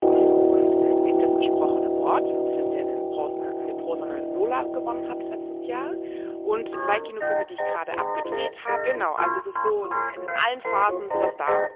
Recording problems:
phone-call audio; poor line; nothing above 3.5 kHz
background music; very loud; throughout; 4 dB above the speech

